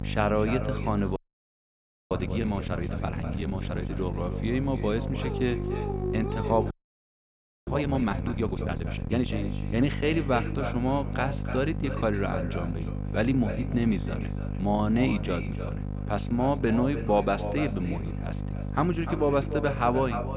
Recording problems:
echo of what is said; strong; throughout; 300 ms later, 10 dB below the speech
high frequencies cut off; severe; nothing above 4 kHz
electrical hum; noticeable; throughout; 50 Hz, 10 dB below the speech
audio freezing; at 1 s for 1 s and at 6.5 s for 1 s
dog barking; noticeable; from 5 to 8 s; peak 4 dB below the speech

